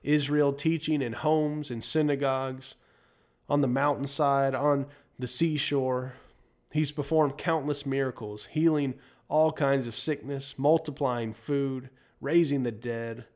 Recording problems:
high frequencies cut off; severe; nothing above 4 kHz

